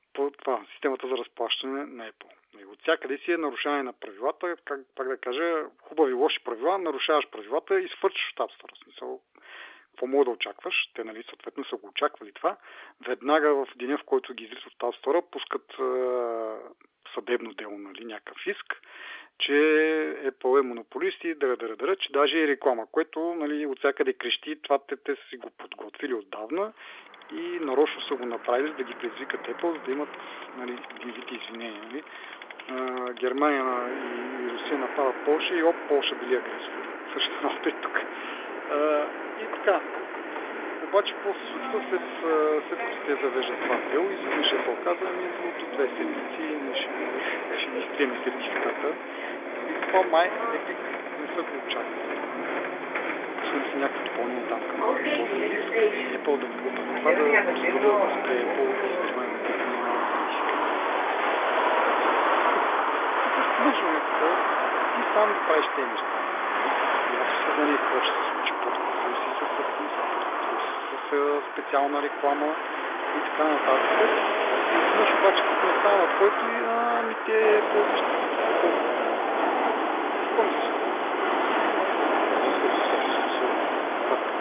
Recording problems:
phone-call audio; nothing above 3.5 kHz
traffic noise; very loud; from 27 s on; 2 dB above the speech
door banging; noticeable; at 40 s; peak 9 dB below the speech

